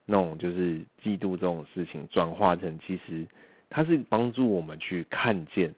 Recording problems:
phone-call audio; poor line

